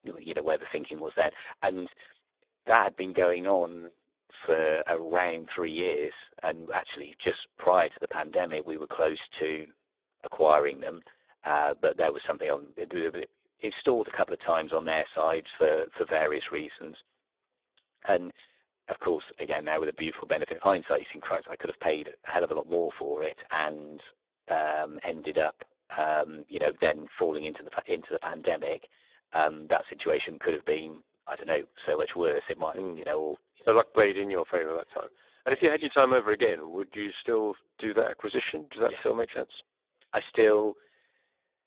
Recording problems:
phone-call audio; poor line

